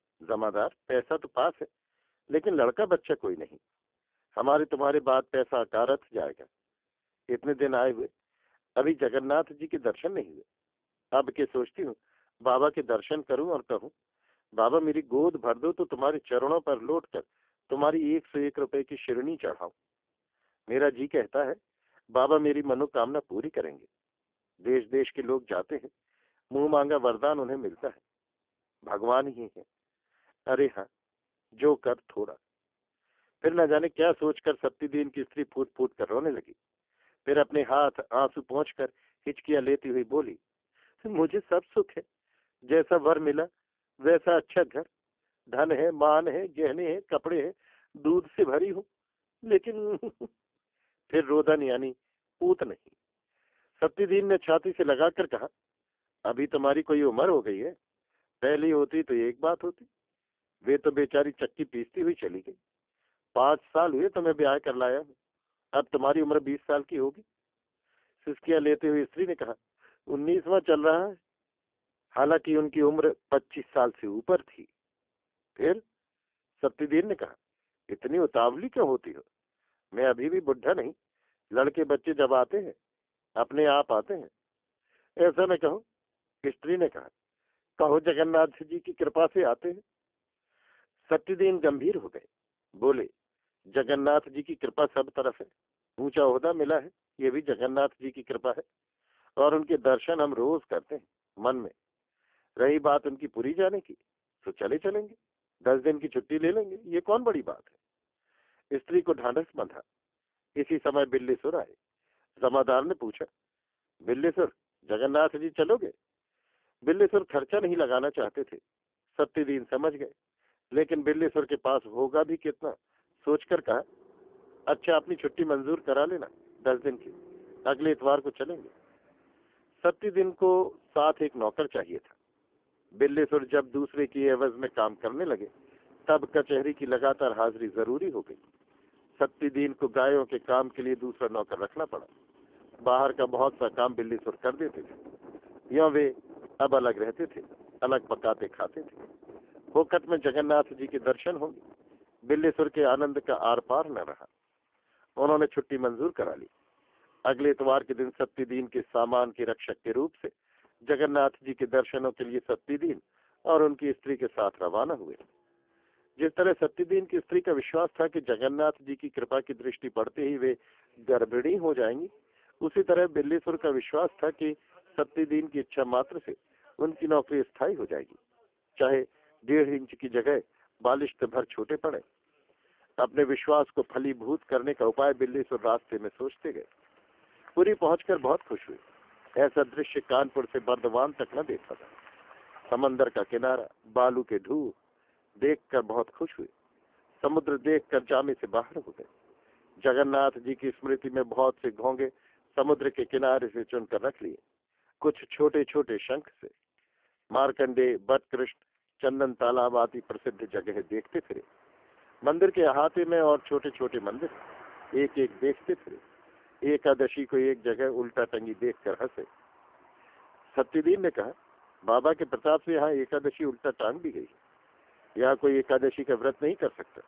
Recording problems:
phone-call audio; poor line; nothing above 3.5 kHz
traffic noise; faint; from 2:03 on; 30 dB below the speech

